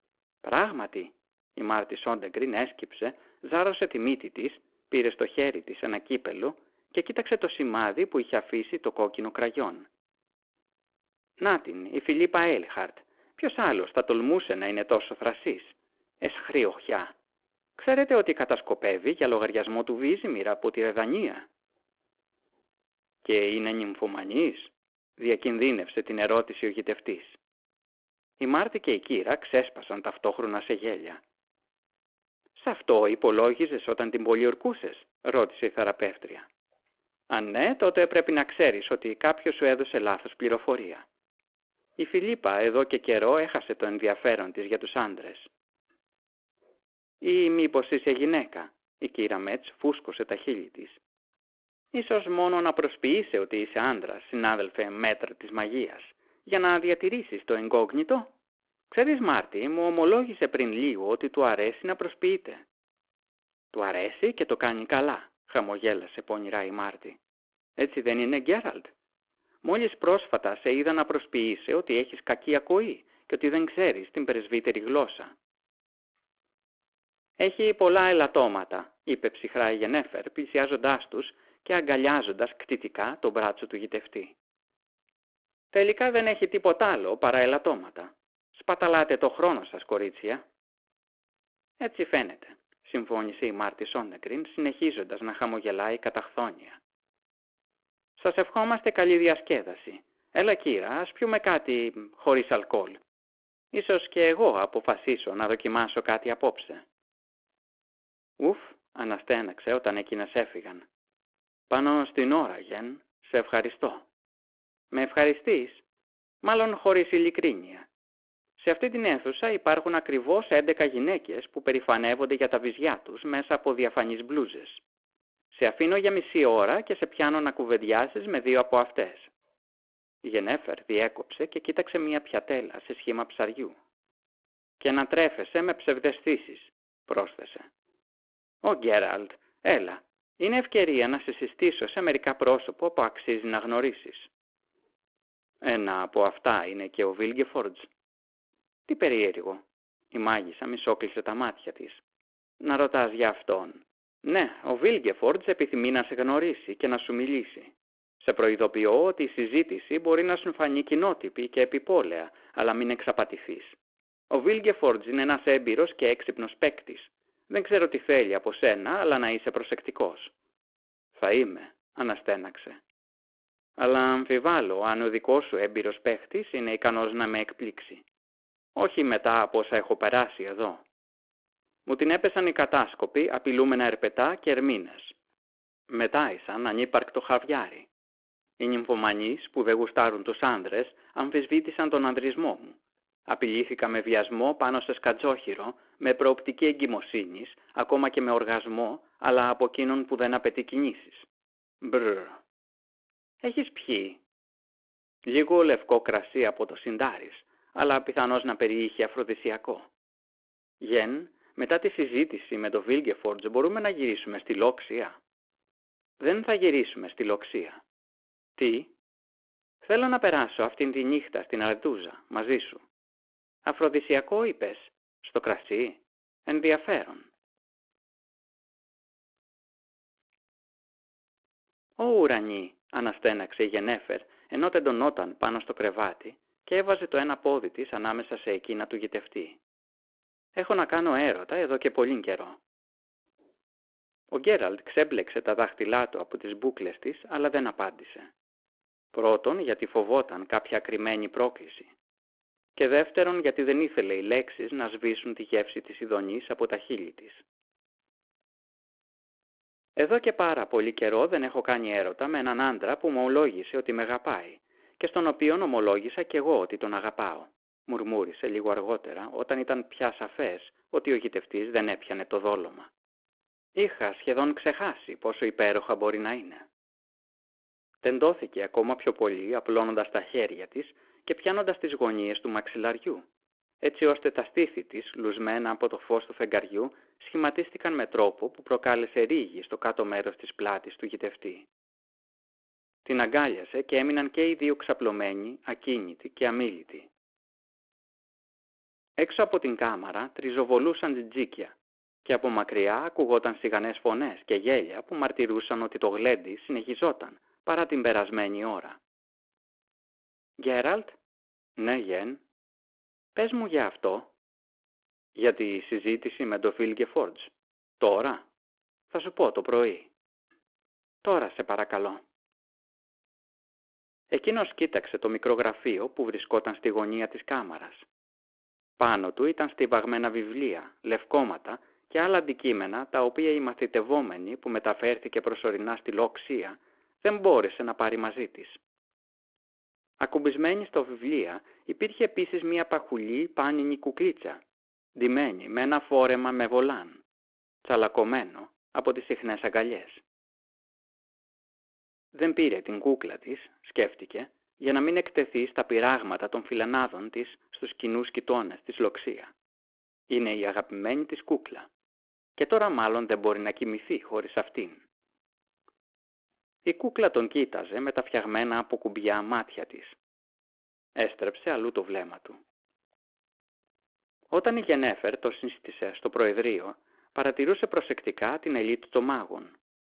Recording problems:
phone-call audio

